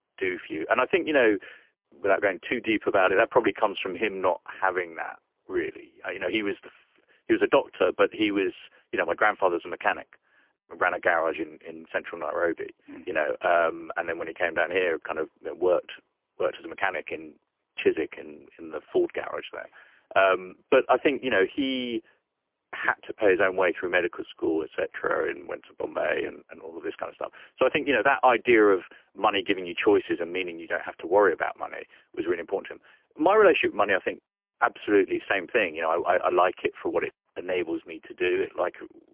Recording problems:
phone-call audio; poor line; nothing above 3 kHz

